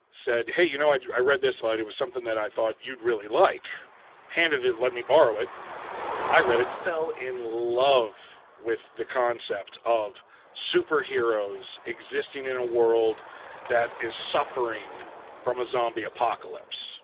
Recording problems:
phone-call audio; poor line; nothing above 3.5 kHz
traffic noise; noticeable; throughout; 10 dB below the speech

